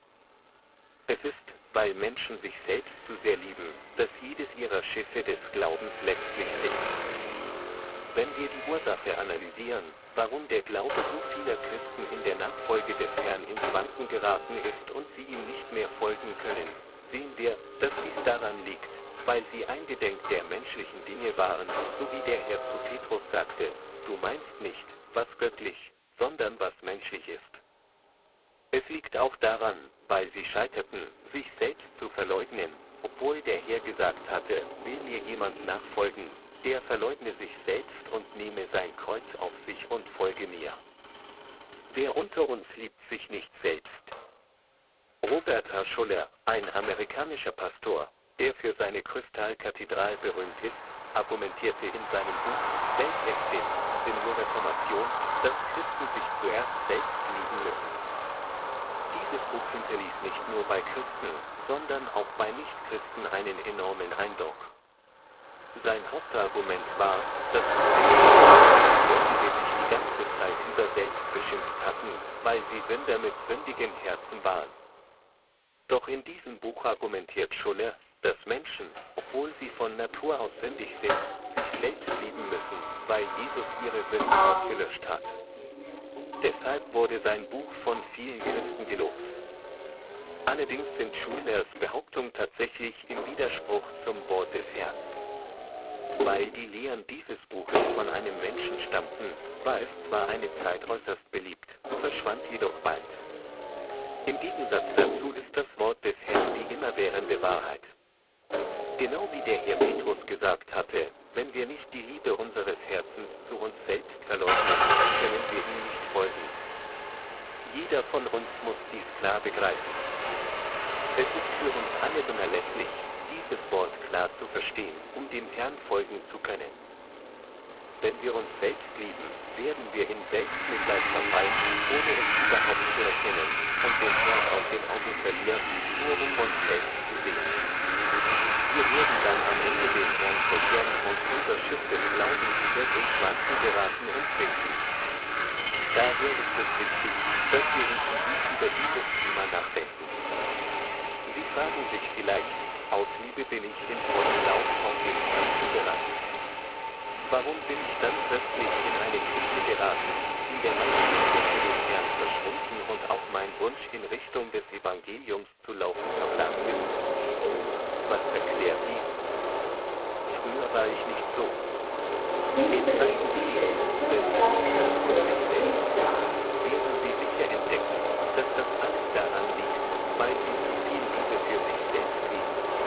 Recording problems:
phone-call audio; poor line; nothing above 4 kHz
traffic noise; very loud; throughout; 5 dB above the speech

